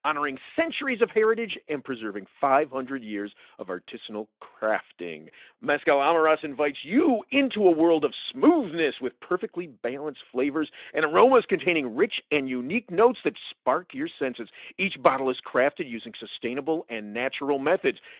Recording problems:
phone-call audio

